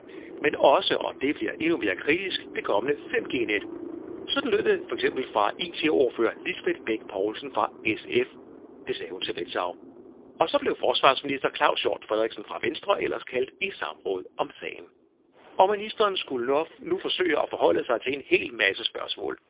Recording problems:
phone-call audio; poor line
traffic noise; noticeable; throughout; 15 dB below the speech

